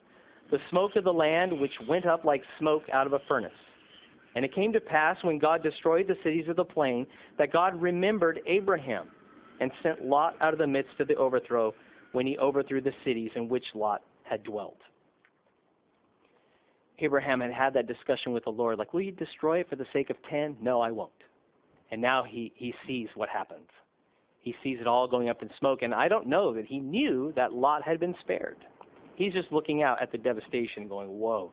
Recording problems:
phone-call audio
wind in the background; faint; throughout; 25 dB below the speech

